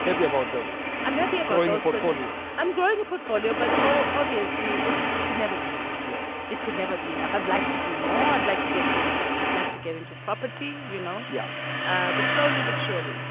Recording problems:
phone-call audio; nothing above 3.5 kHz
traffic noise; very loud; throughout; 2 dB above the speech

